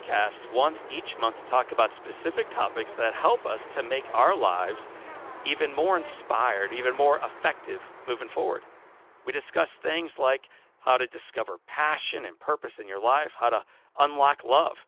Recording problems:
phone-call audio; nothing above 3.5 kHz
traffic noise; noticeable; throughout; 15 dB below the speech

